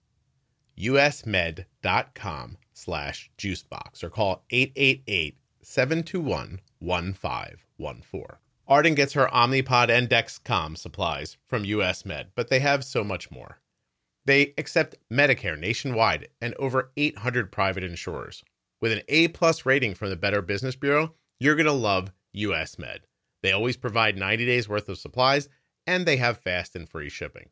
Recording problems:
high frequencies cut off; noticeable; nothing above 8 kHz

